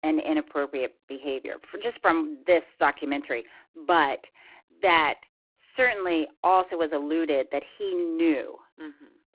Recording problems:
phone-call audio; poor line

